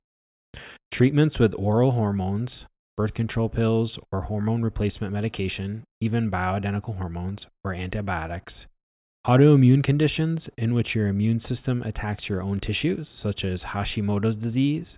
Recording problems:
high frequencies cut off; severe; nothing above 4 kHz

